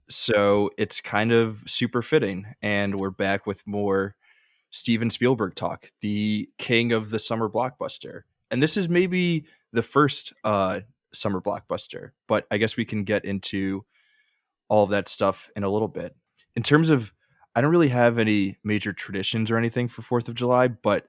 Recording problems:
high frequencies cut off; severe; nothing above 4 kHz

